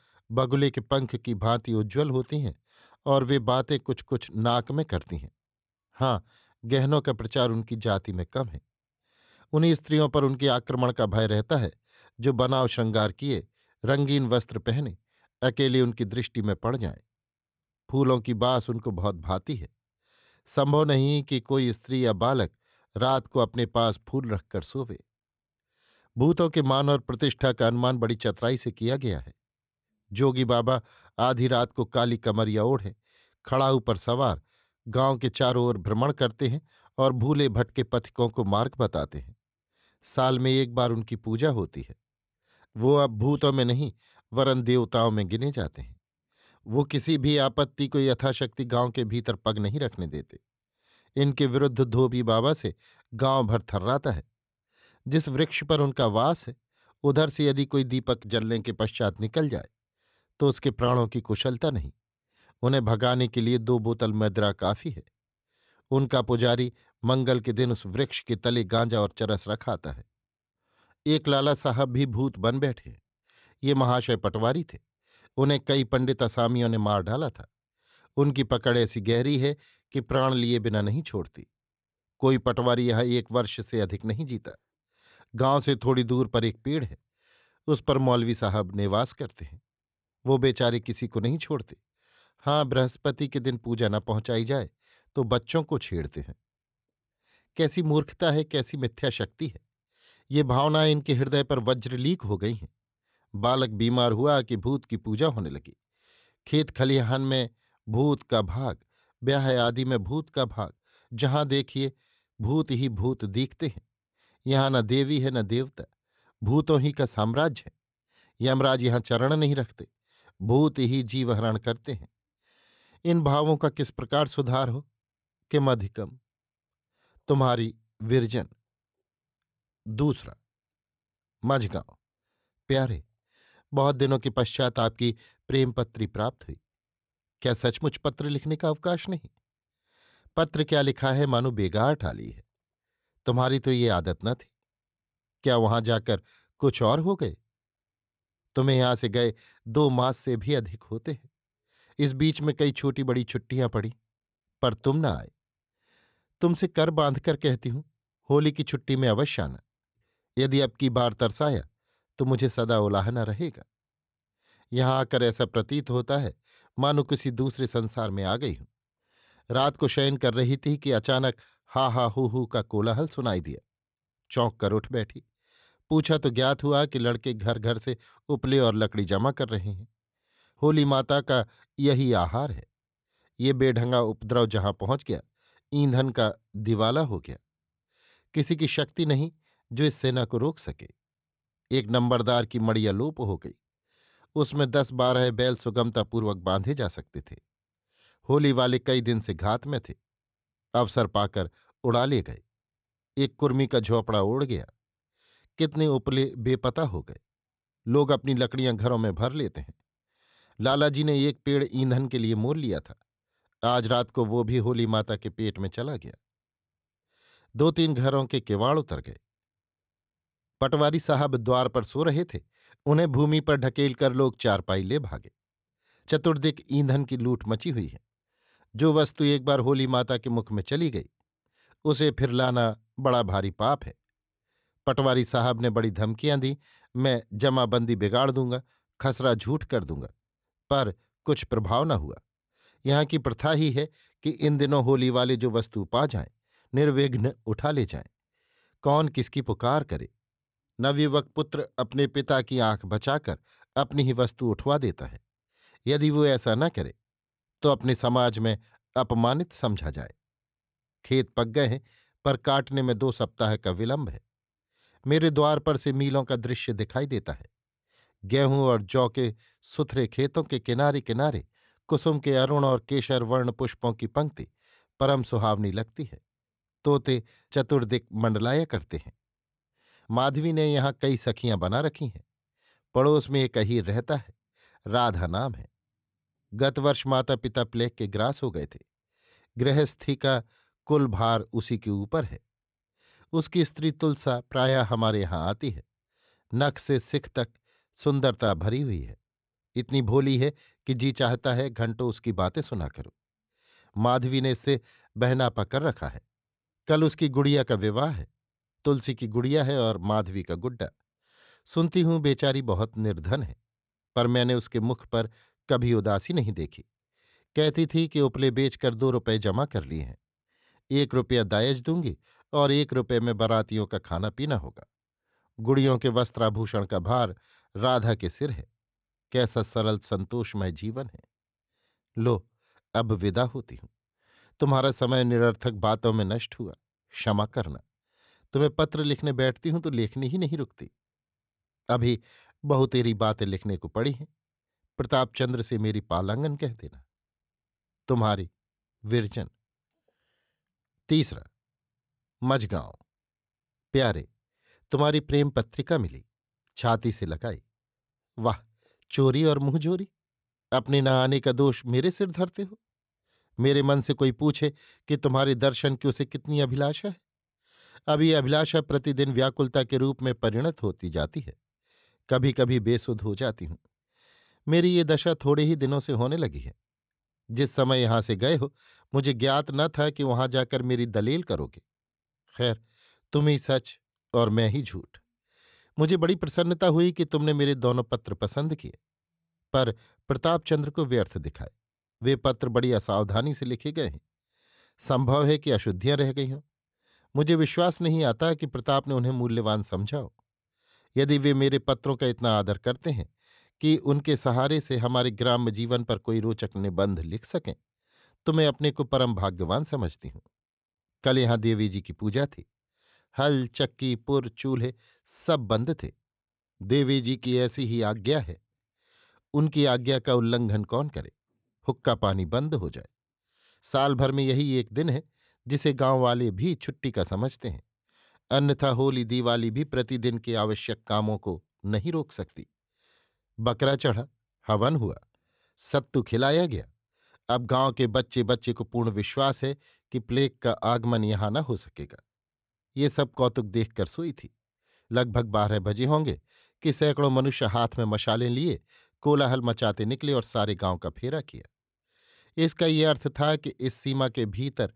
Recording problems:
high frequencies cut off; severe; nothing above 4 kHz

